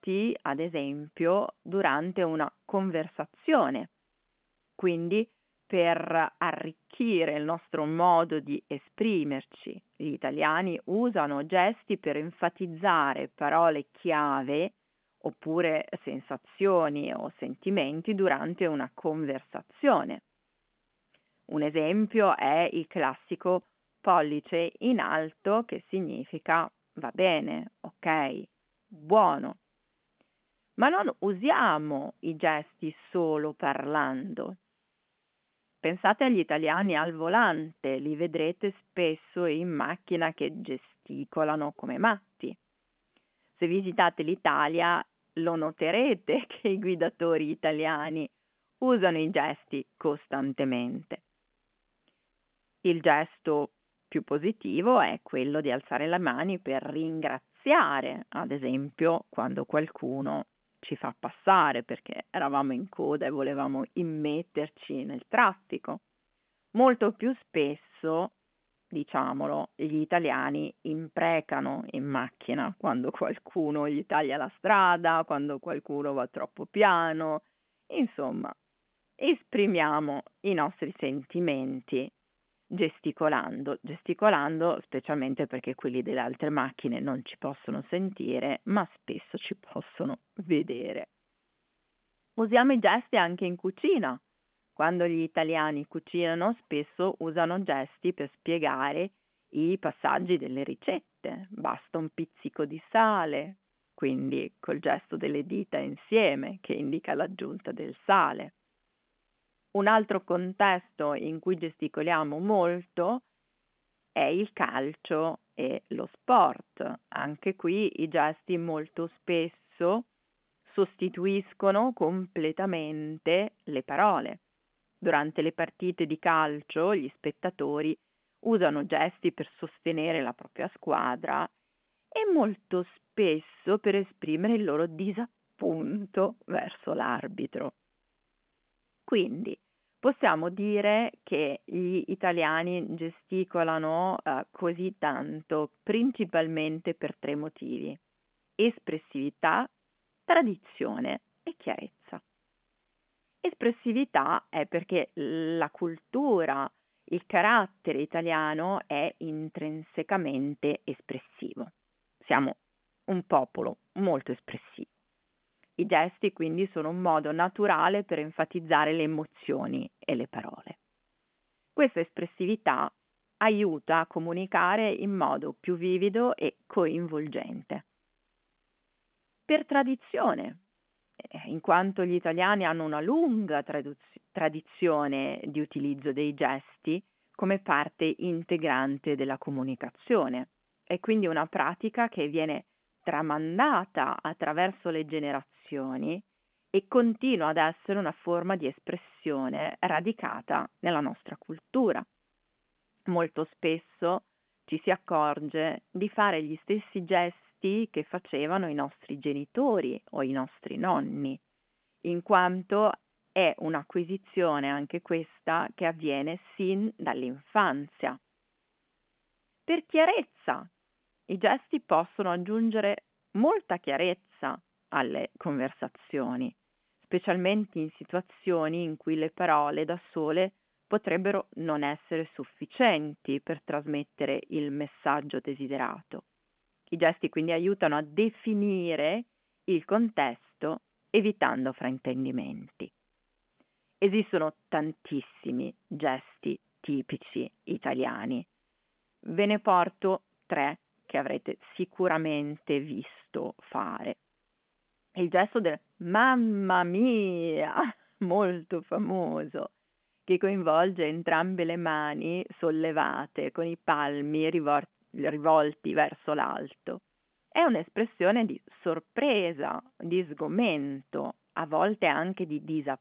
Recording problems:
phone-call audio

